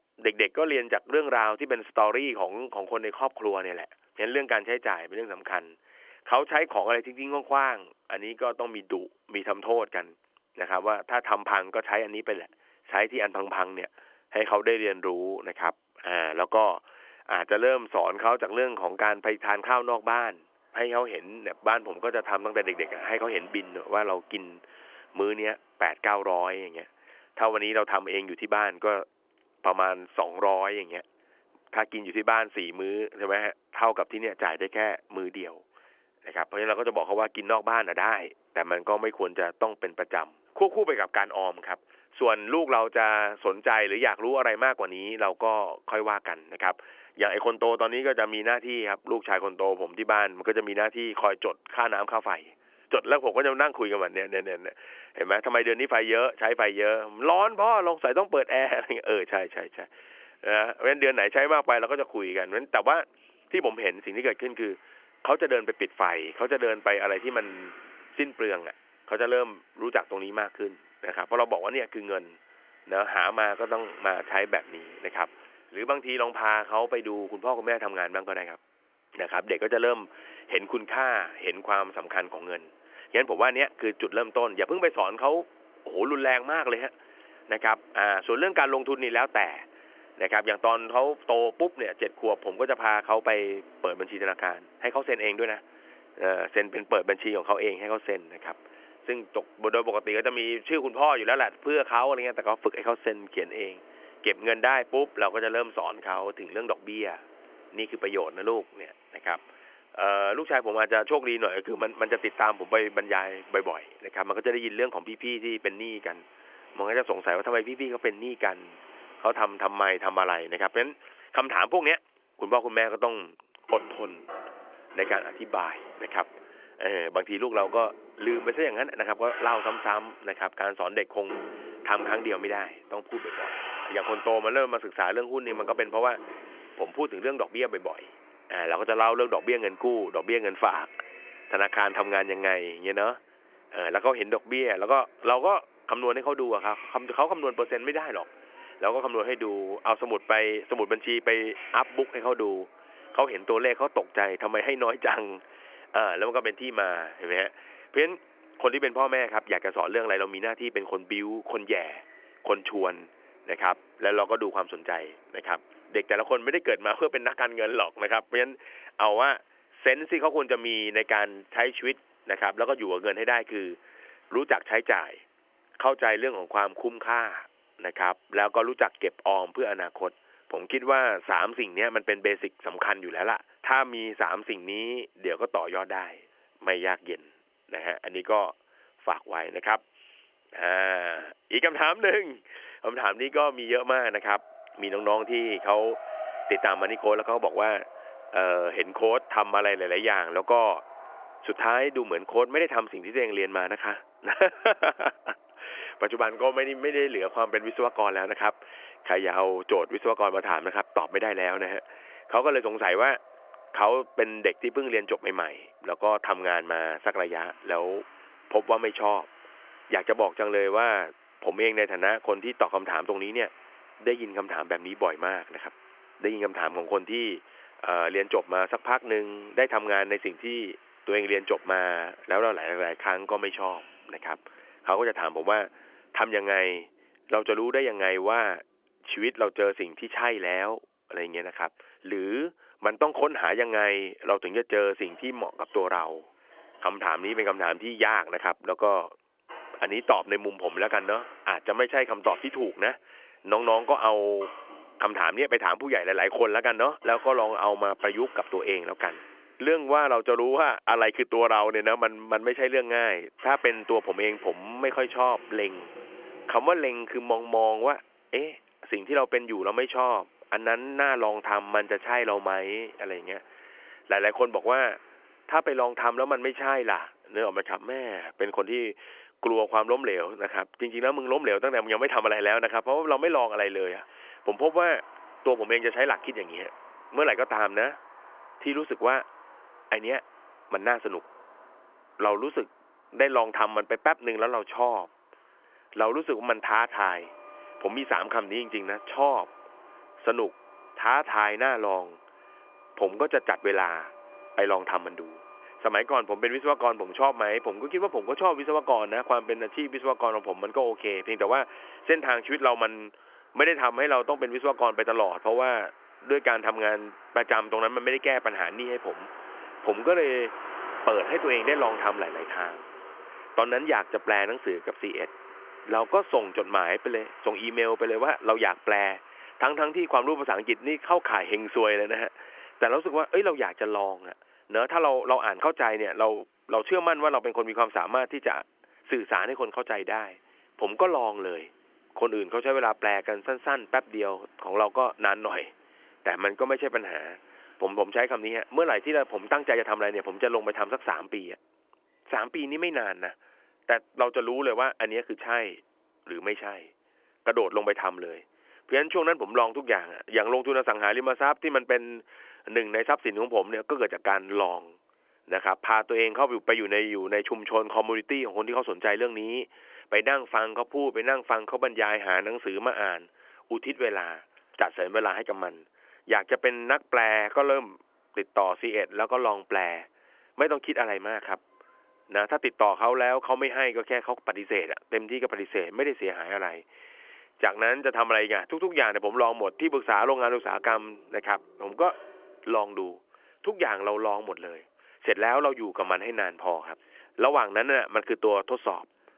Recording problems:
phone-call audio; nothing above 3 kHz
traffic noise; faint; throughout; 20 dB below the speech

